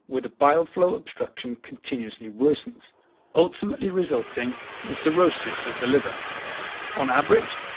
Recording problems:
phone-call audio; poor line
traffic noise; loud; throughout; 8 dB below the speech

